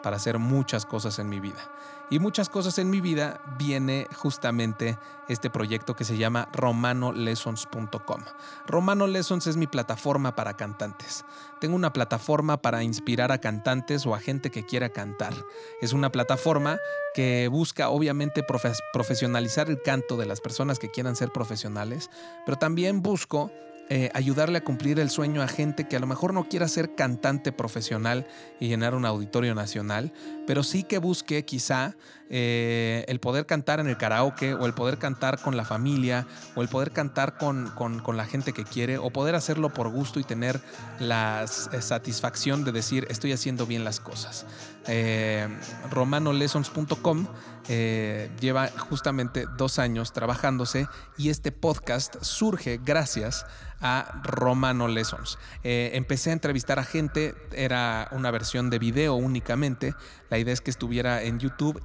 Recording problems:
high frequencies cut off; noticeable; nothing above 8 kHz
echo of what is said; faint; from 34 s on; 190 ms later, 20 dB below the speech
background music; noticeable; throughout; 15 dB below the speech

